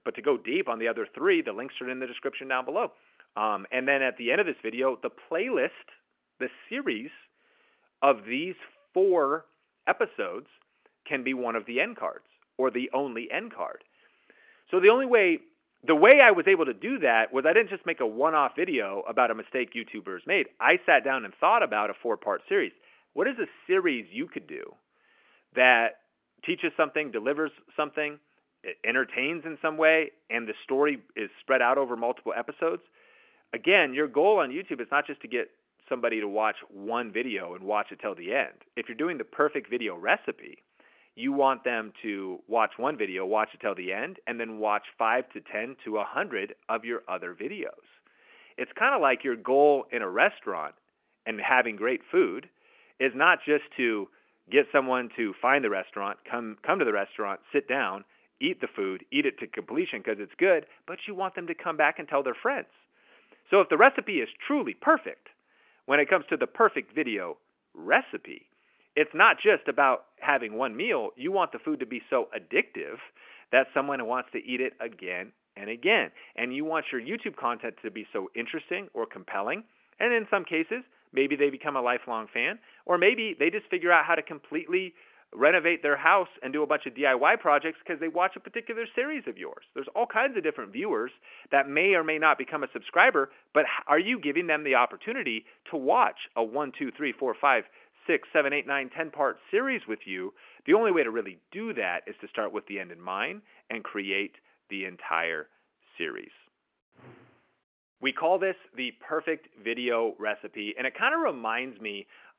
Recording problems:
phone-call audio

